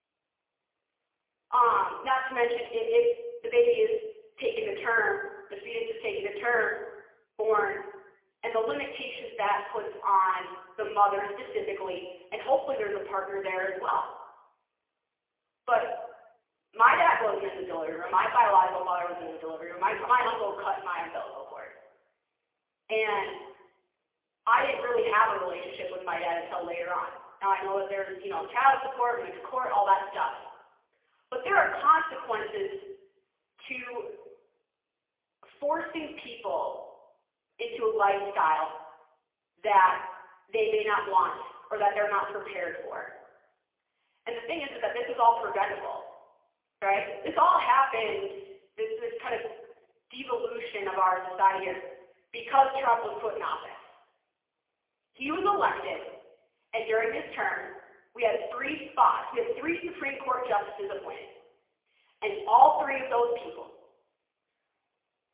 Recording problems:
phone-call audio; poor line; nothing above 3.5 kHz
room echo; noticeable; dies away in 0.8 s
off-mic speech; somewhat distant

